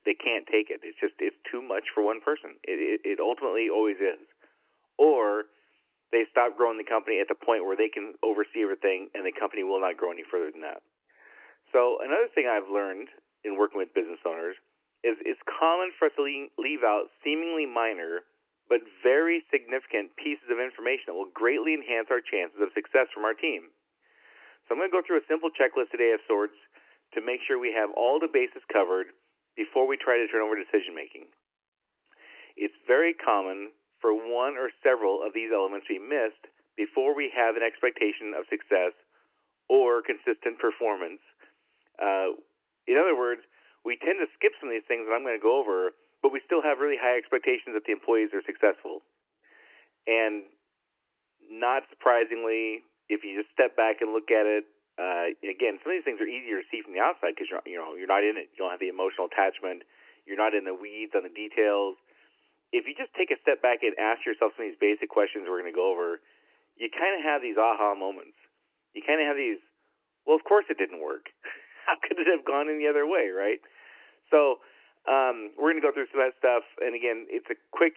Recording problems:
phone-call audio; nothing above 2.5 kHz

